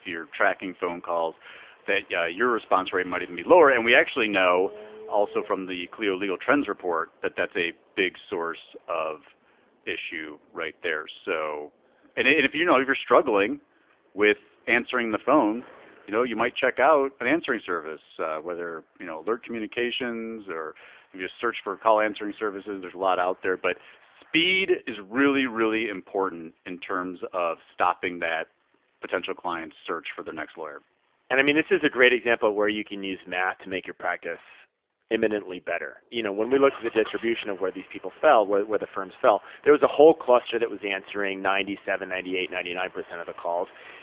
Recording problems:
phone-call audio; nothing above 3.5 kHz
traffic noise; faint; throughout; 25 dB below the speech

